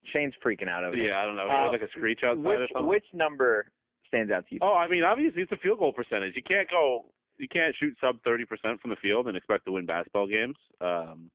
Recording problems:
phone-call audio; poor line; nothing above 3.5 kHz

